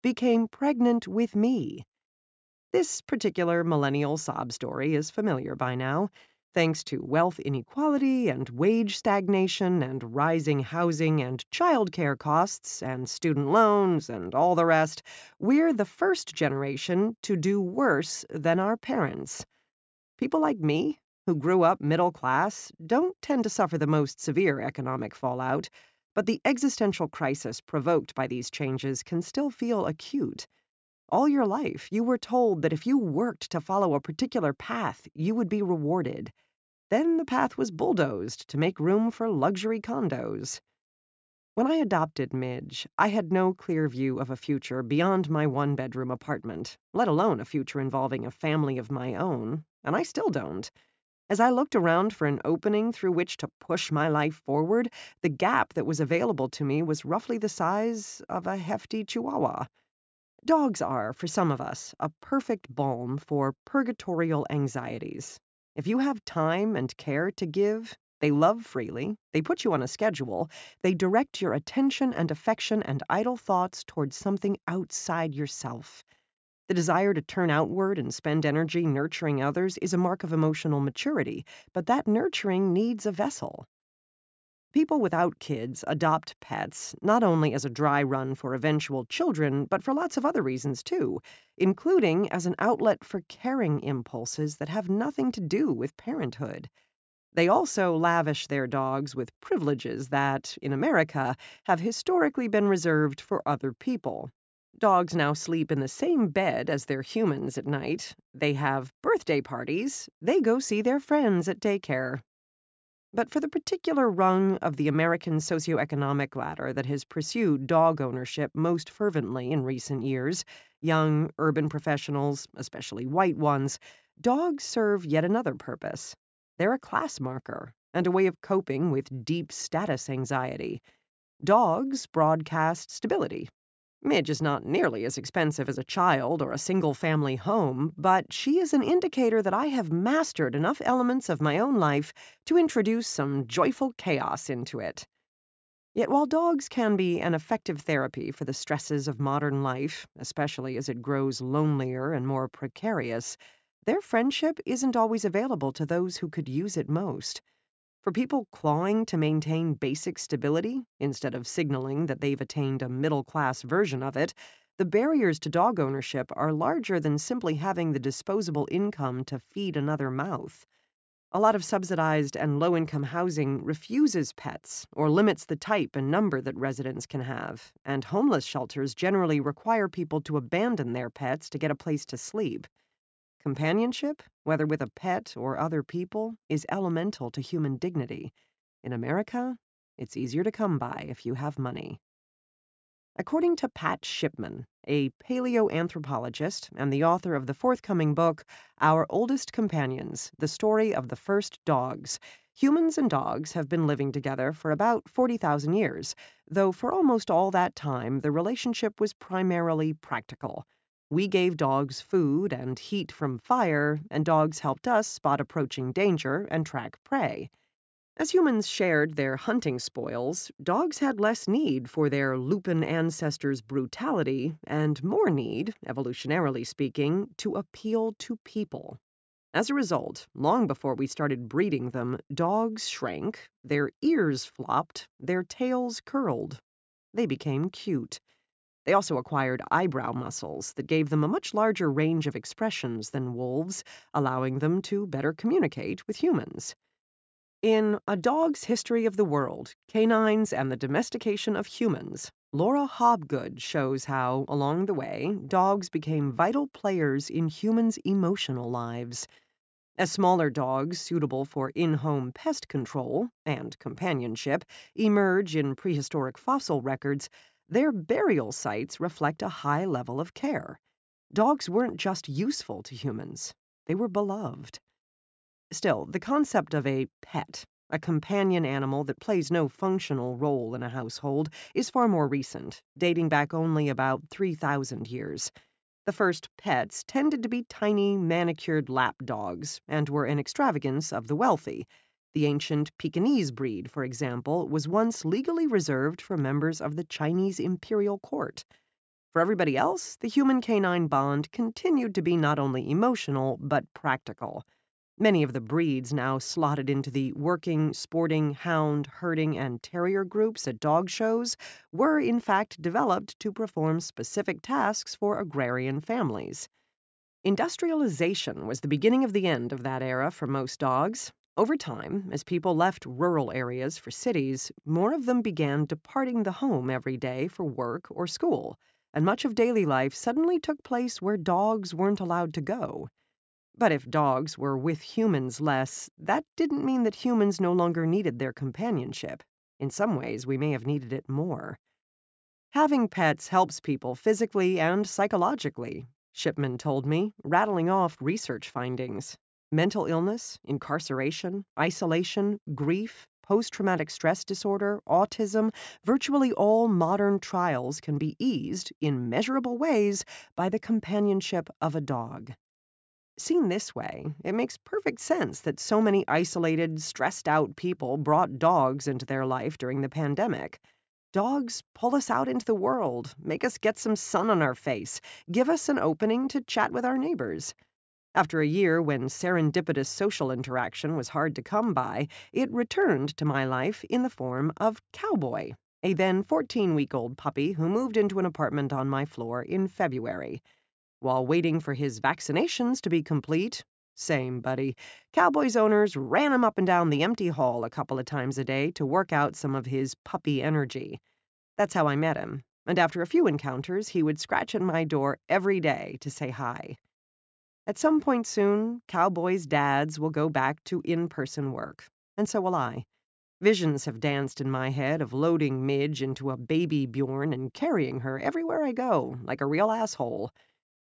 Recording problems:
high frequencies cut off; noticeable; nothing above 8 kHz

